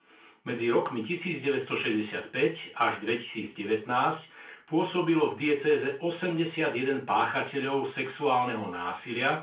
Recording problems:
off-mic speech; far
room echo; slight; dies away in 0.3 s
phone-call audio; nothing above 3.5 kHz

